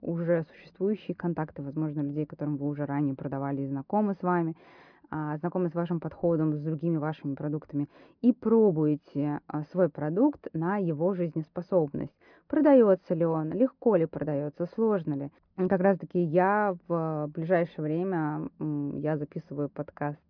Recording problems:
high frequencies cut off; noticeable; nothing above 5.5 kHz
muffled; very slightly; fading above 2.5 kHz

